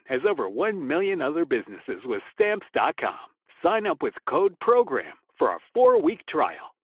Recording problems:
phone-call audio

